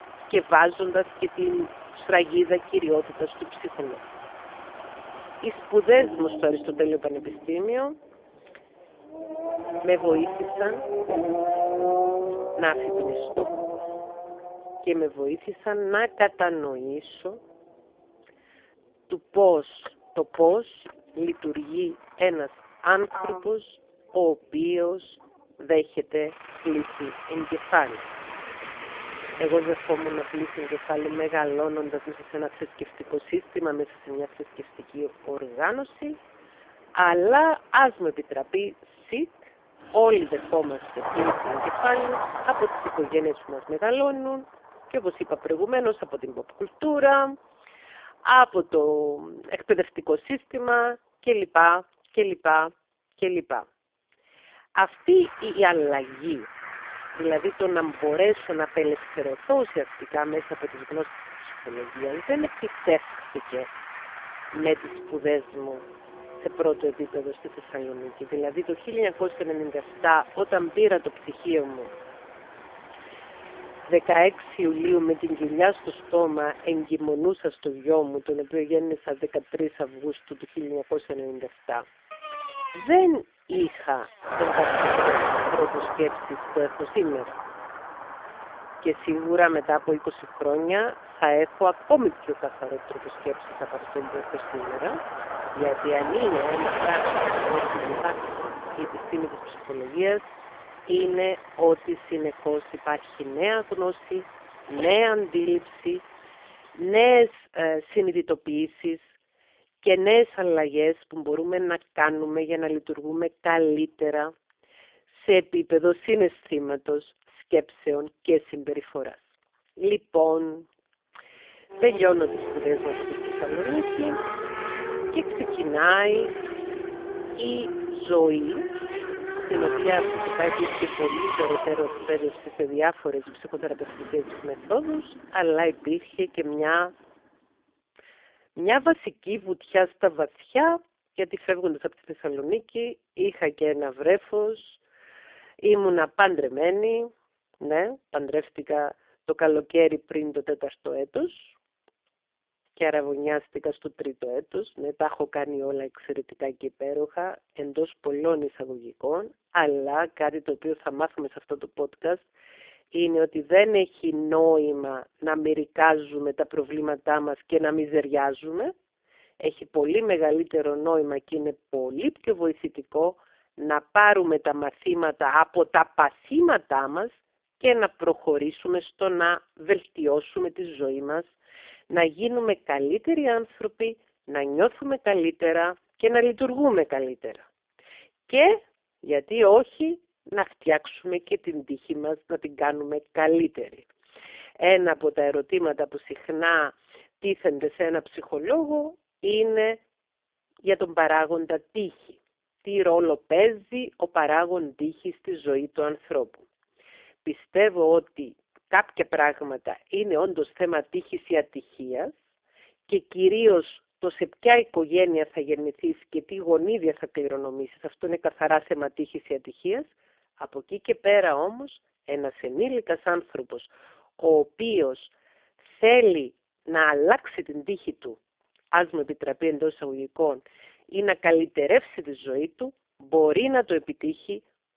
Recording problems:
phone-call audio; poor line; nothing above 3 kHz
traffic noise; loud; until 2:17; 9 dB below the speech

